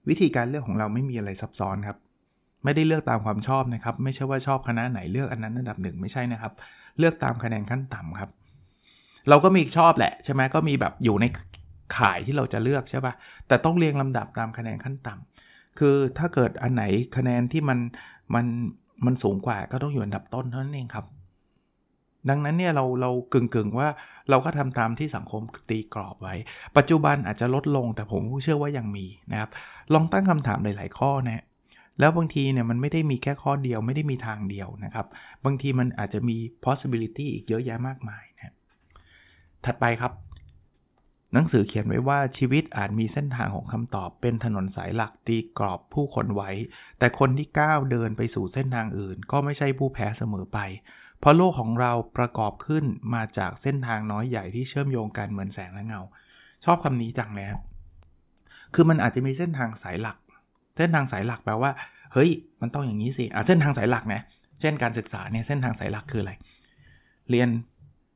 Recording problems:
high frequencies cut off; severe; nothing above 4 kHz

